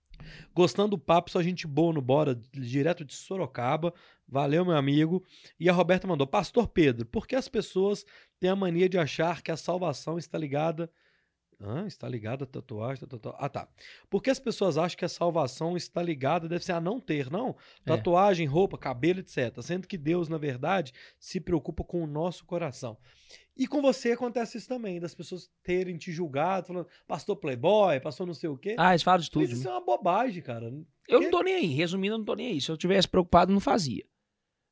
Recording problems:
high frequencies cut off; noticeable; nothing above 8 kHz

